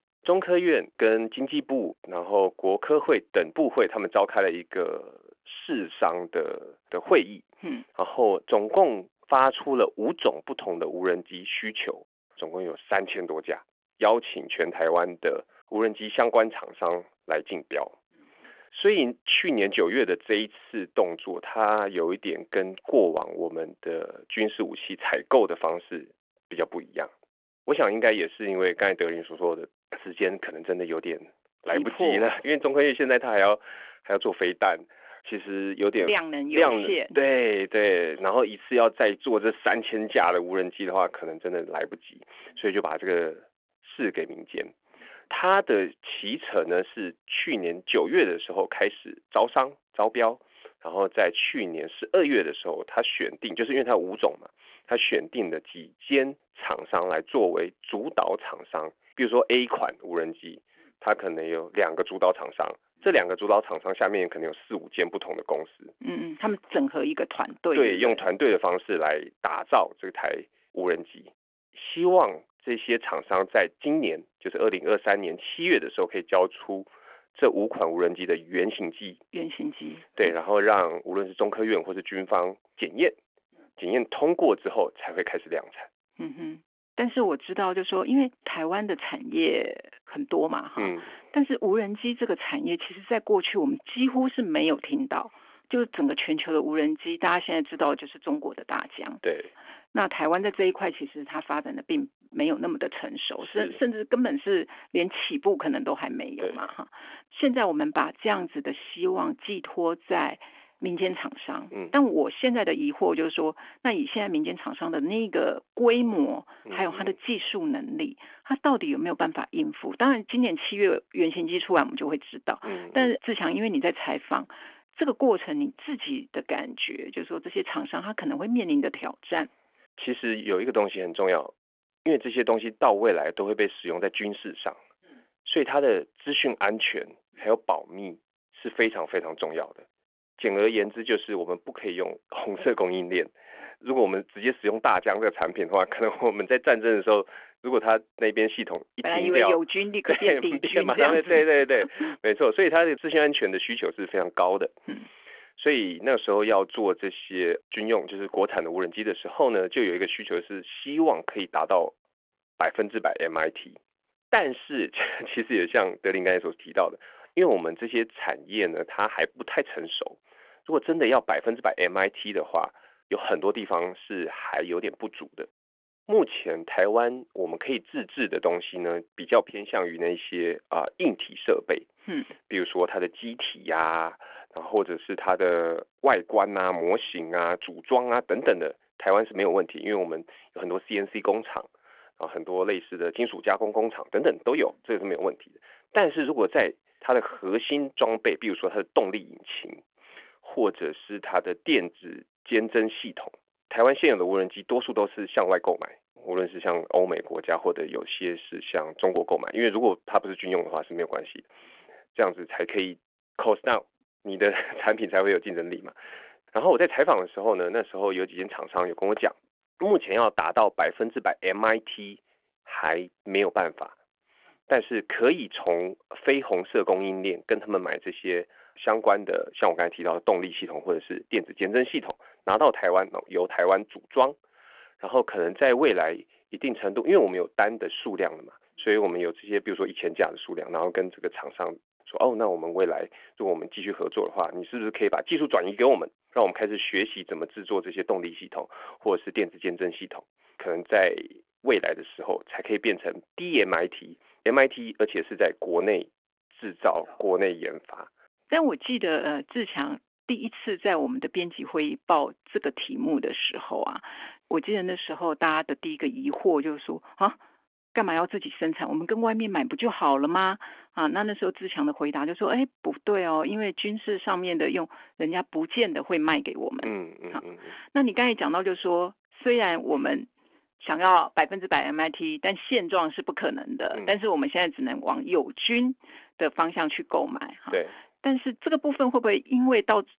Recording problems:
phone-call audio

